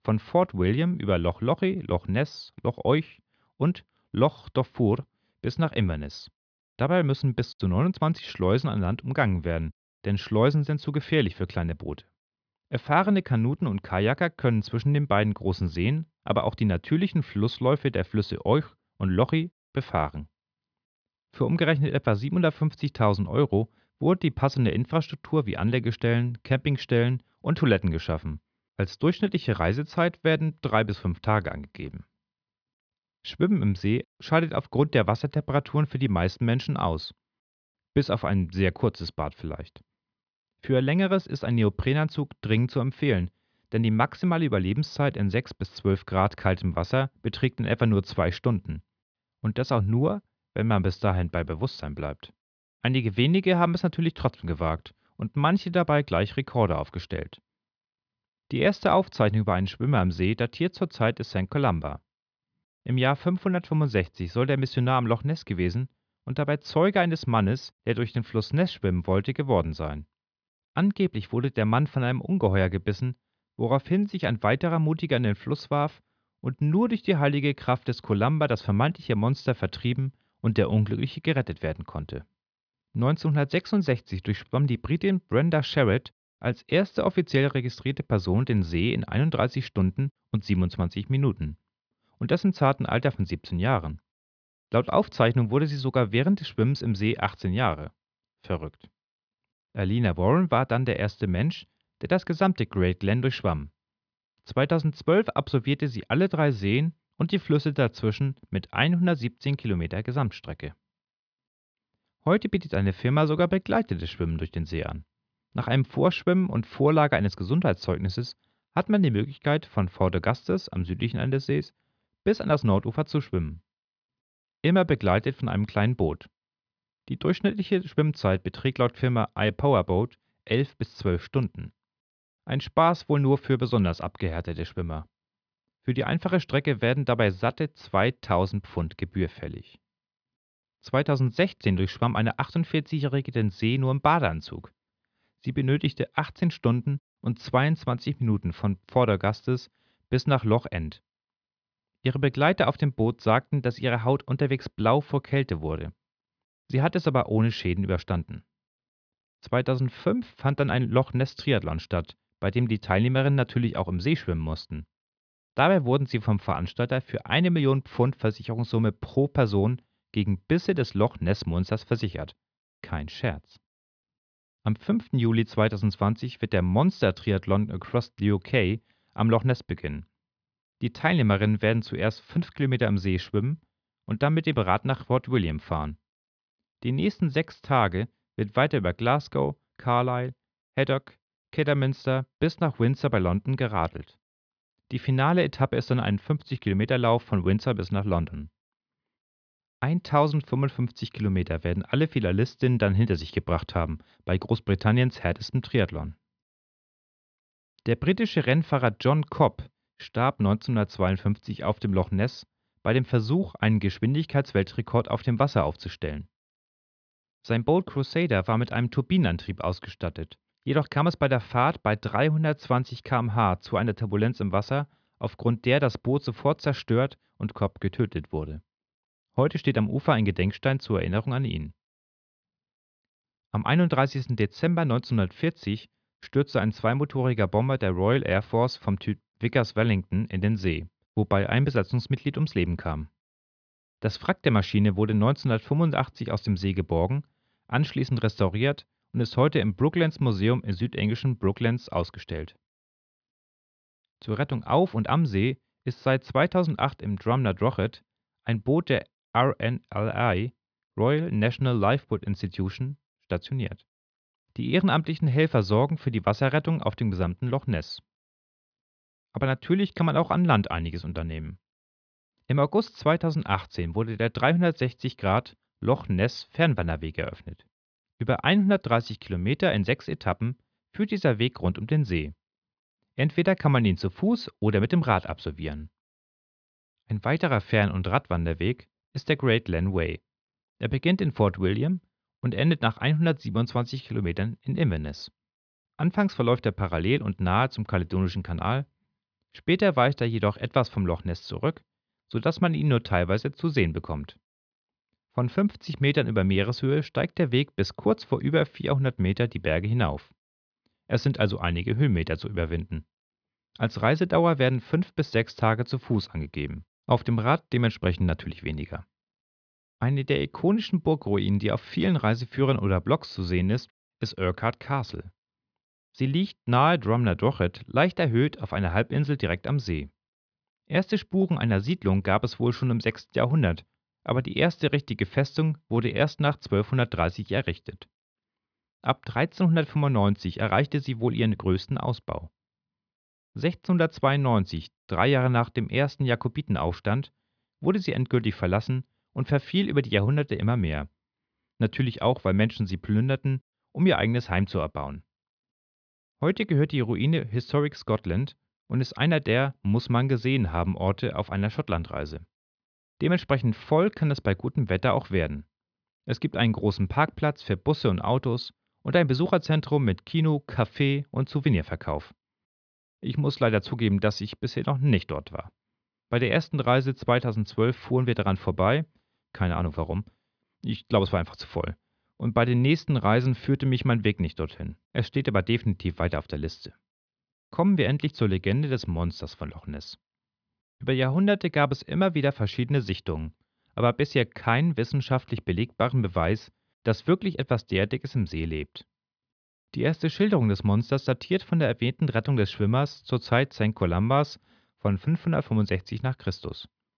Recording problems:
high frequencies cut off; noticeable; nothing above 5.5 kHz

